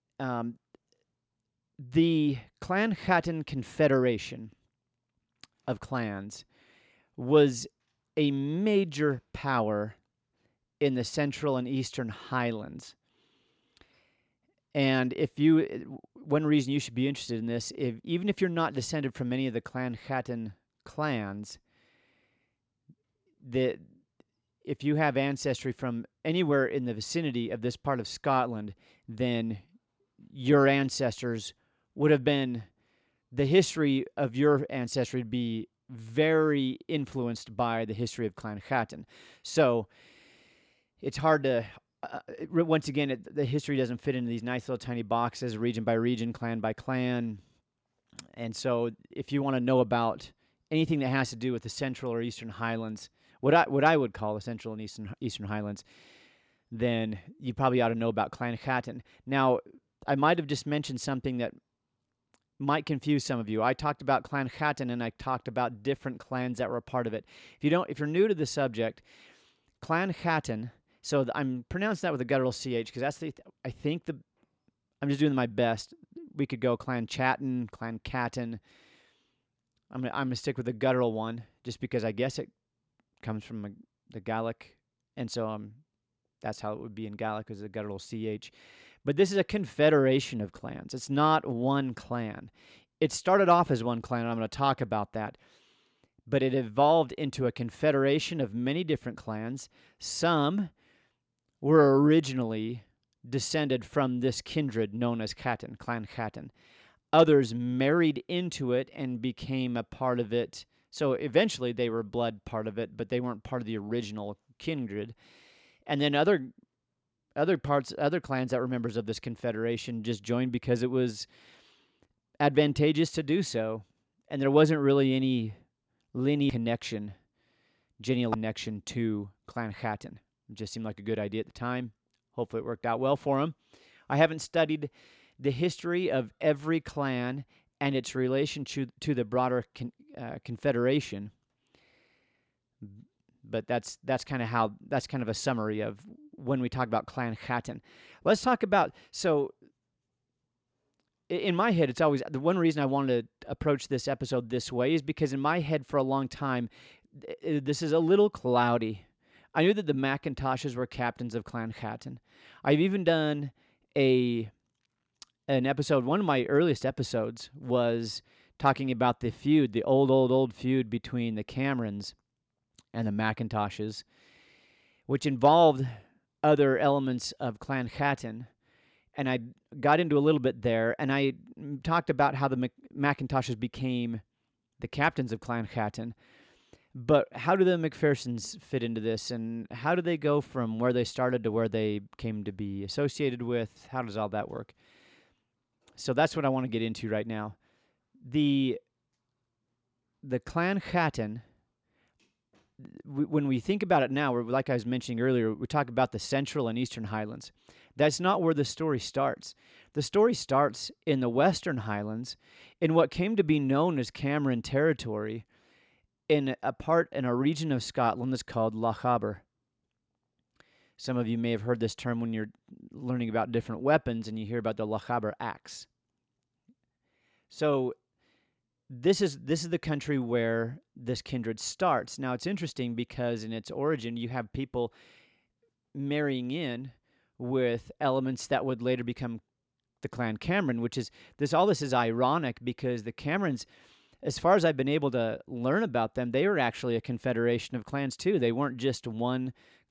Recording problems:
high frequencies cut off; noticeable; nothing above 8 kHz

